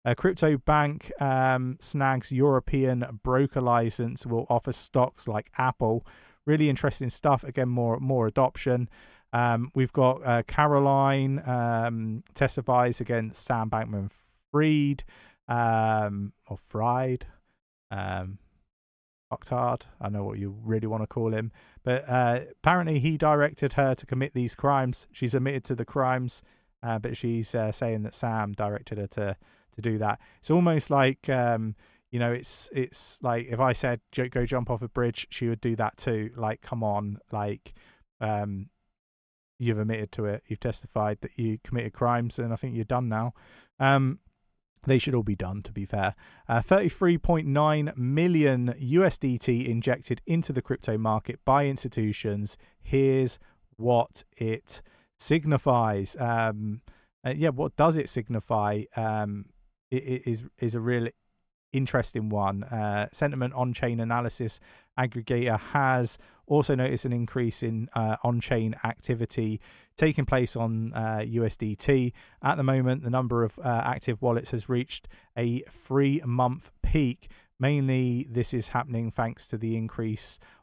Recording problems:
high frequencies cut off; severe; nothing above 4 kHz

